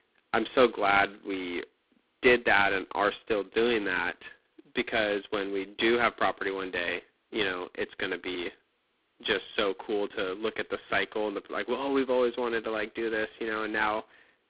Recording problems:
phone-call audio; poor line; nothing above 4 kHz

